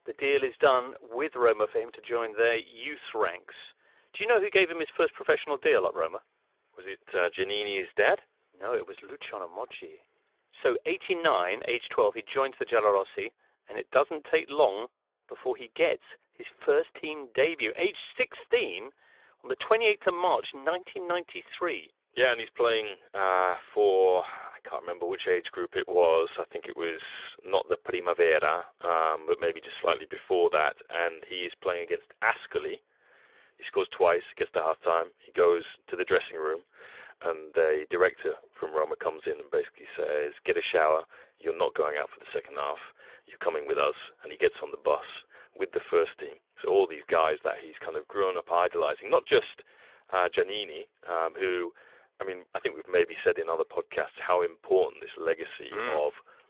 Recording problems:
phone-call audio; nothing above 3.5 kHz

